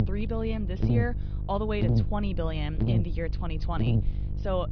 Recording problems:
high frequencies cut off; noticeable; nothing above 5.5 kHz
electrical hum; loud; throughout; 50 Hz, 5 dB below the speech
low rumble; faint; throughout; 25 dB below the speech

